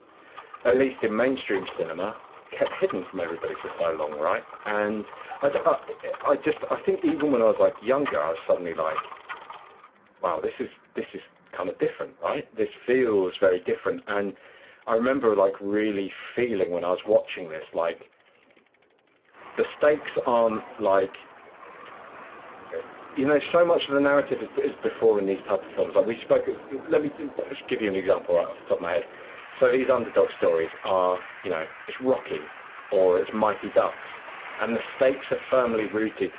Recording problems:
phone-call audio; poor line
traffic noise; noticeable; throughout; 15 dB below the speech

